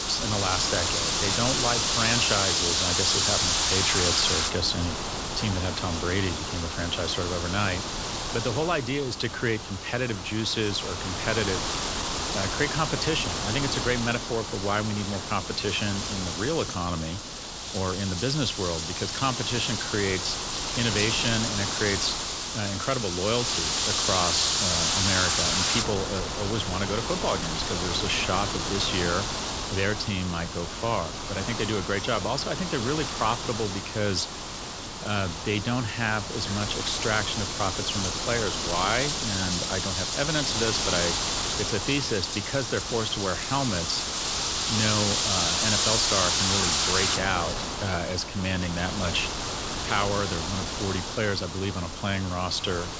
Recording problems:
high frequencies cut off; noticeable; nothing above 8 kHz
wind noise on the microphone; heavy; 2 dB above the speech

